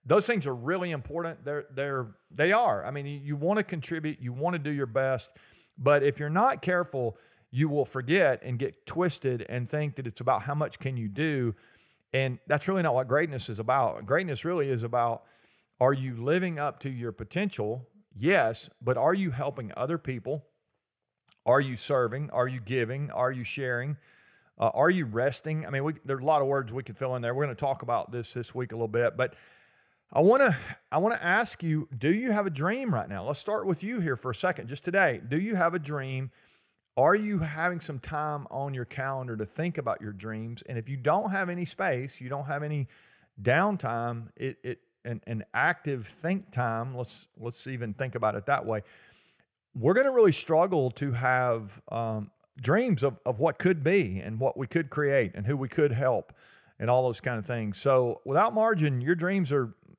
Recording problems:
high frequencies cut off; severe; nothing above 4 kHz

